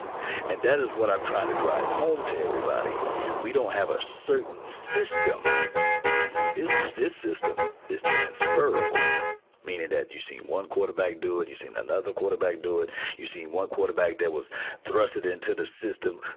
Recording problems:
phone-call audio; poor line
squashed, flat; somewhat
traffic noise; very loud; until 9 s; 2 dB above the speech

